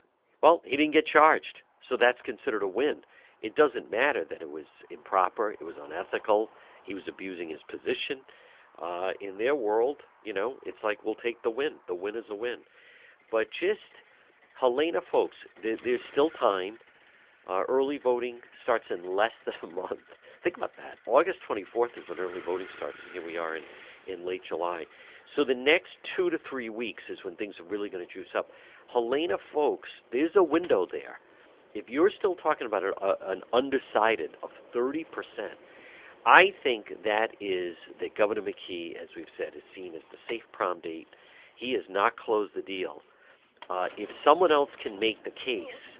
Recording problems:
phone-call audio; nothing above 3.5 kHz
traffic noise; faint; throughout; 25 dB below the speech

